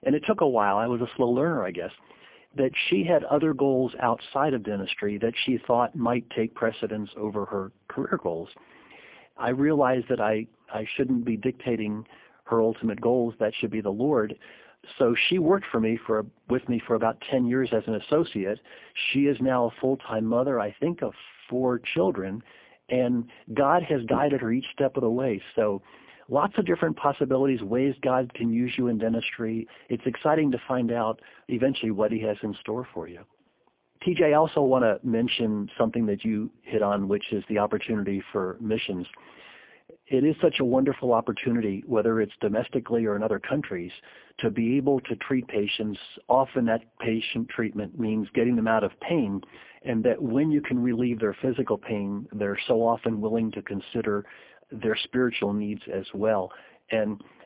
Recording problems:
phone-call audio; poor line

